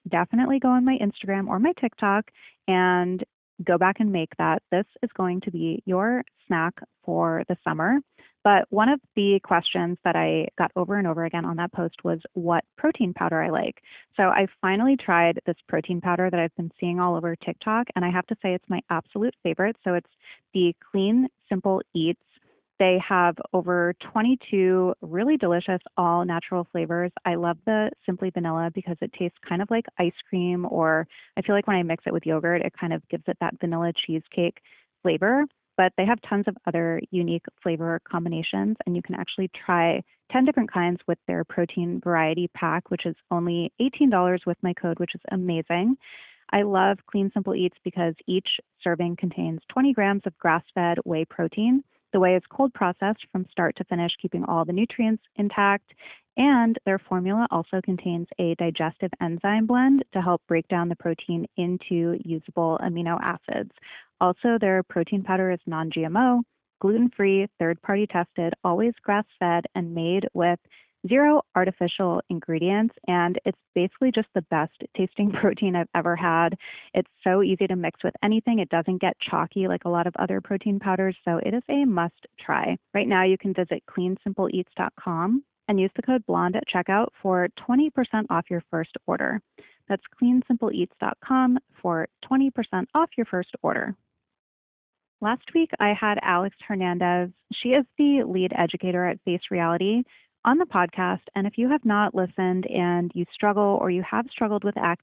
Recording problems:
phone-call audio; nothing above 3.5 kHz

